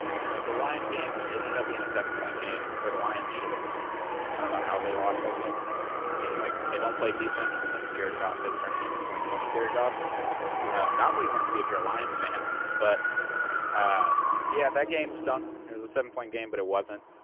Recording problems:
phone-call audio; poor line; nothing above 3 kHz
traffic noise; very loud; throughout; 1 dB above the speech

